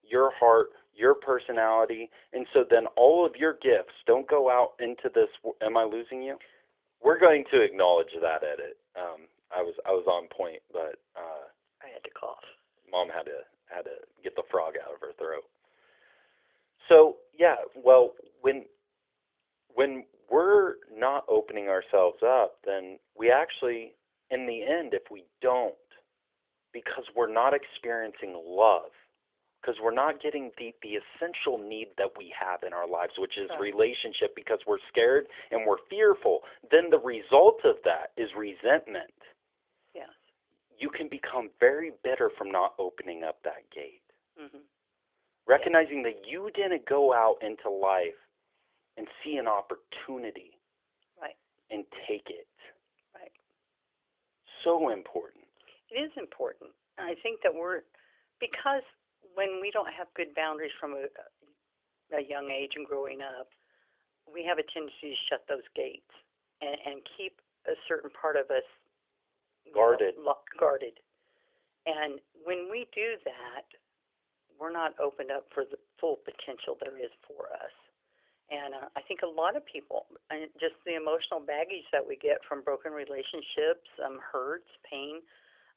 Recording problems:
phone-call audio; nothing above 3.5 kHz

